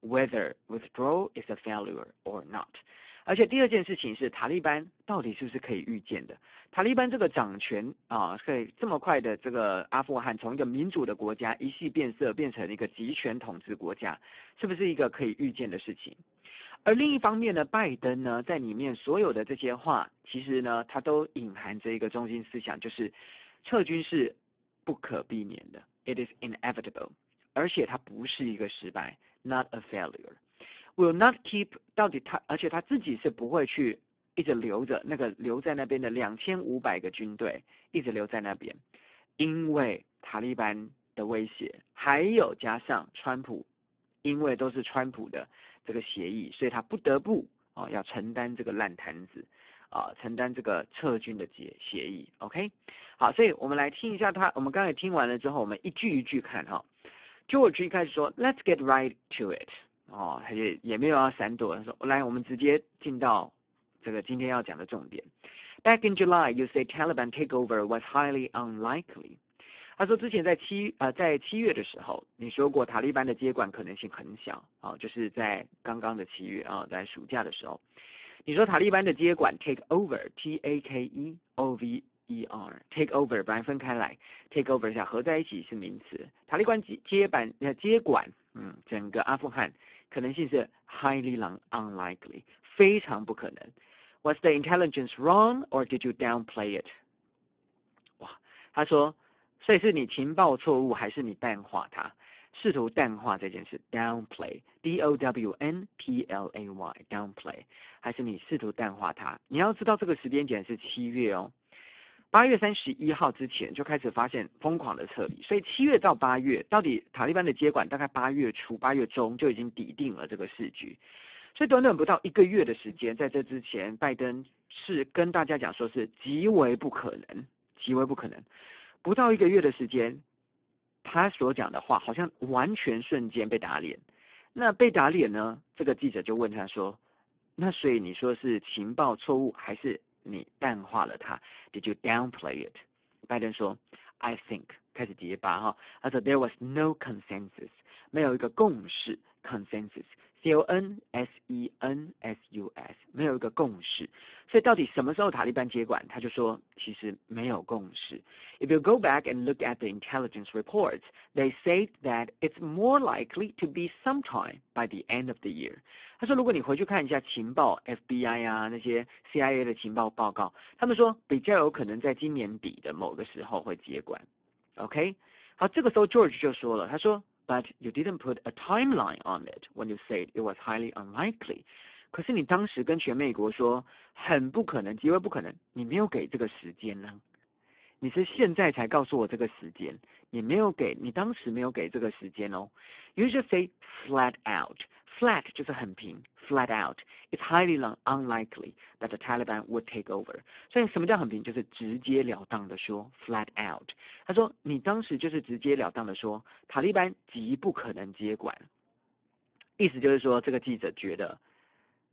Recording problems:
phone-call audio; poor line

